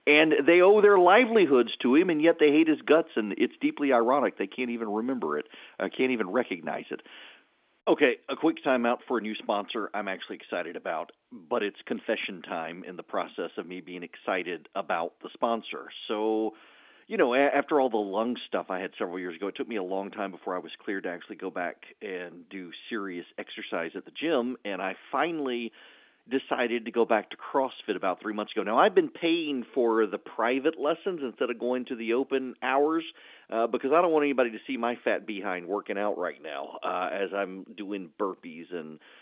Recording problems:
phone-call audio; nothing above 3.5 kHz

